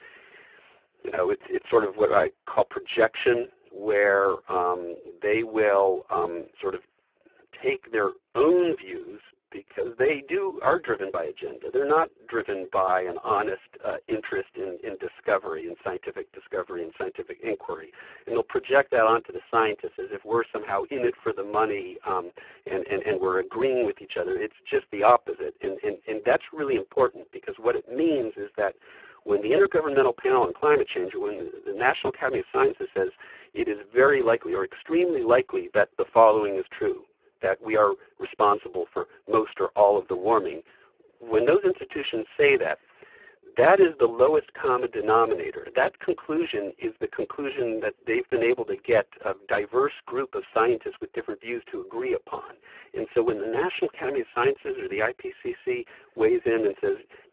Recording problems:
phone-call audio; poor line

